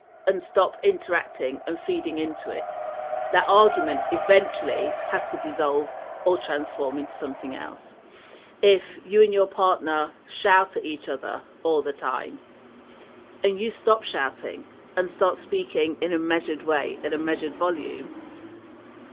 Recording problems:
phone-call audio; nothing above 3.5 kHz
traffic noise; loud; throughout; 10 dB below the speech

